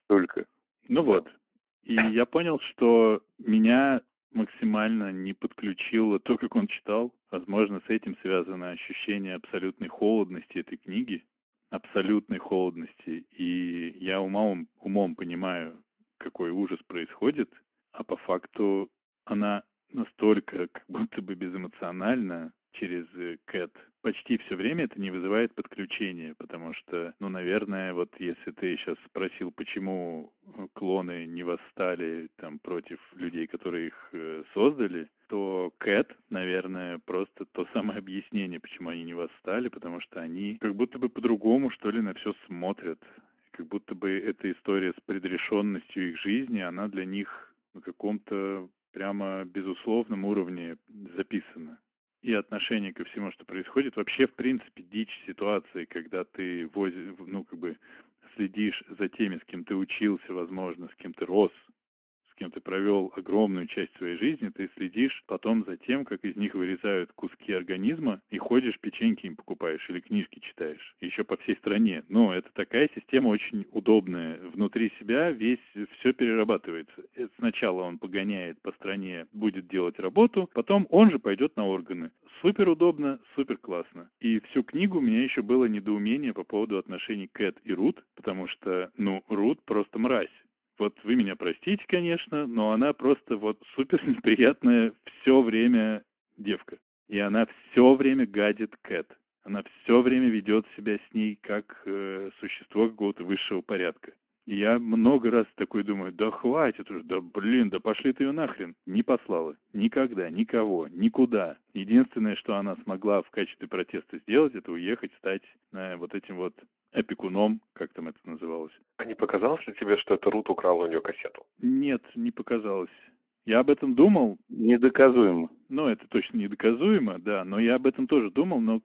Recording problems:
phone-call audio

